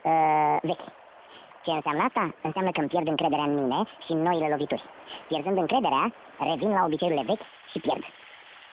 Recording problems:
wrong speed and pitch; too fast and too high; 1.6 times normal speed
phone-call audio
rain or running water; faint; throughout; 20 dB below the speech

